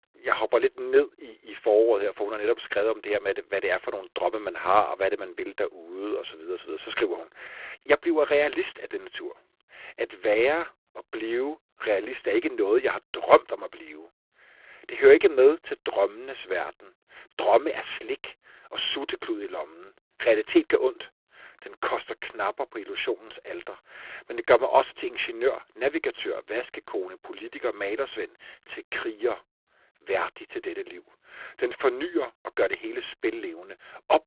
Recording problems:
phone-call audio; poor line

